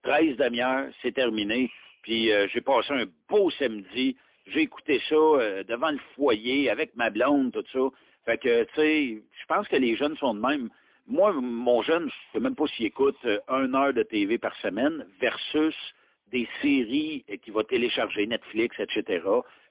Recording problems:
phone-call audio; poor line; nothing above 3.5 kHz

